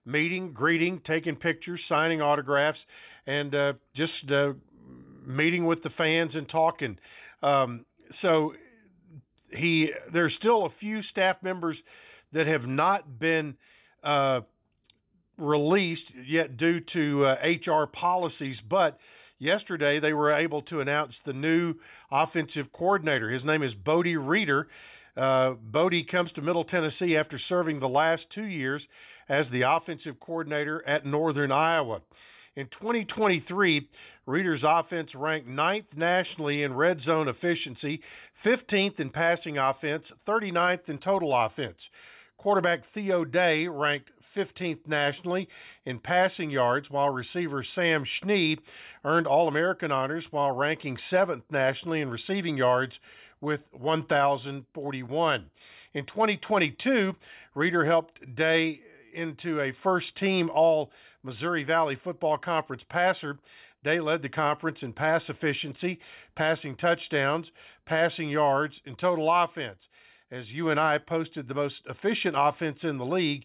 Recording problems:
high frequencies cut off; severe; nothing above 4 kHz

